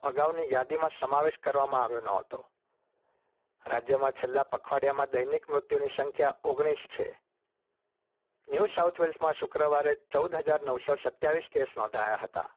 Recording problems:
phone-call audio; poor line

